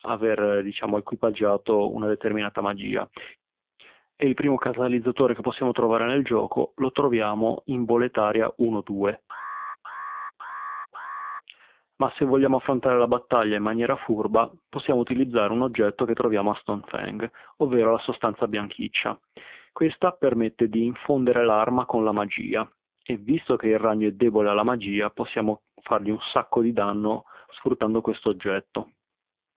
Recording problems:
phone-call audio; poor line
alarm; noticeable; from 9.5 to 11 s; peak 10 dB below the speech

